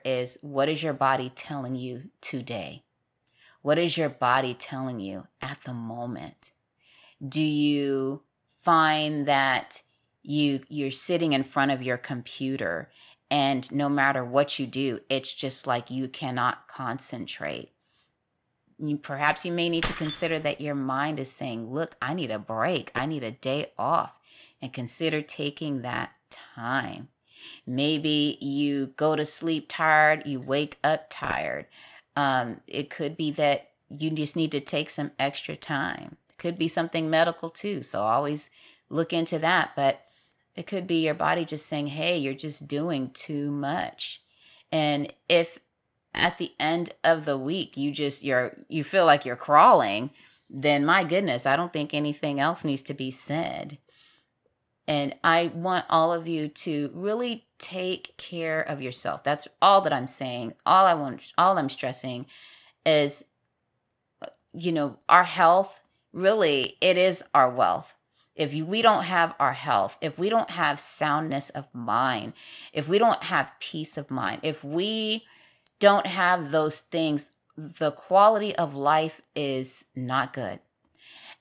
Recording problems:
high frequencies cut off; severe; nothing above 4 kHz
jangling keys; noticeable; at 20 s; peak 6 dB below the speech

